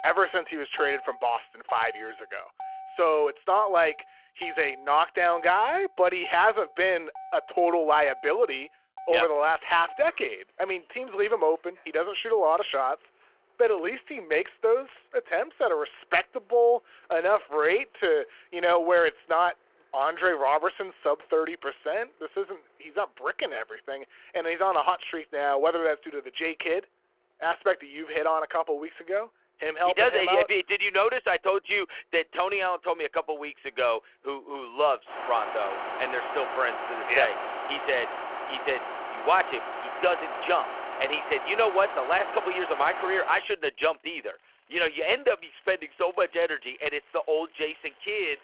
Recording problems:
phone-call audio
traffic noise; noticeable; throughout; 10 dB below the speech

